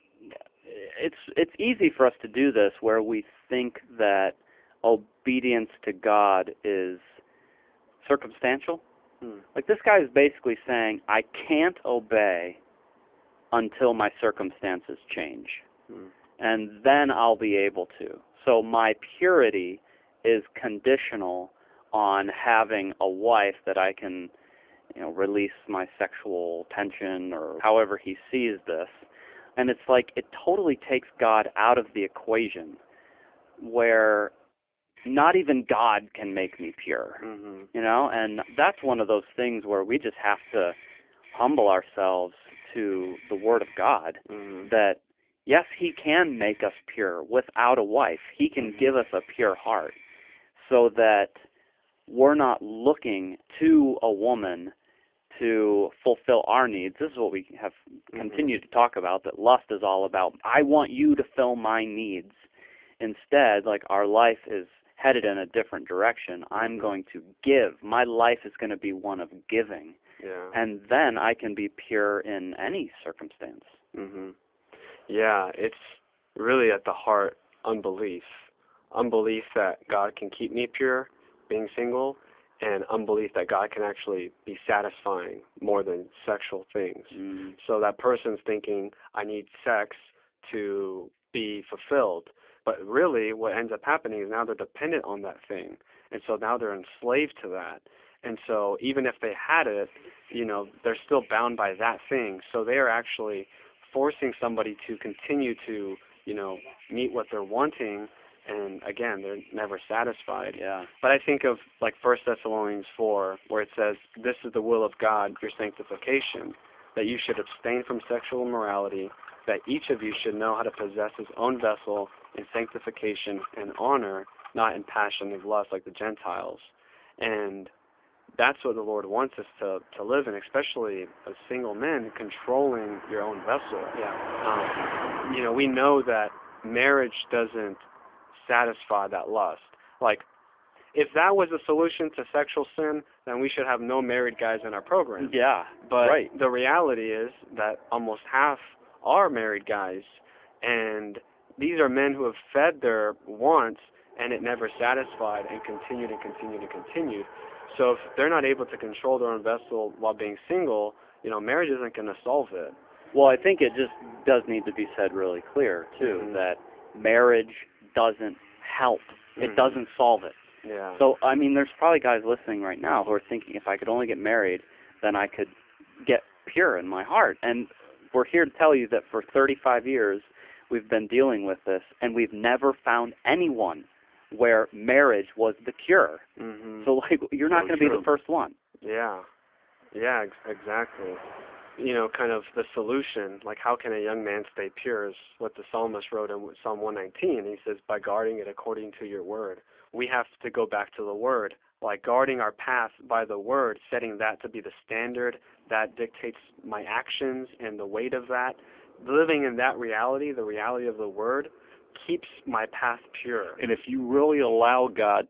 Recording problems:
phone-call audio; poor line; nothing above 3.5 kHz
traffic noise; faint; throughout; 20 dB below the speech

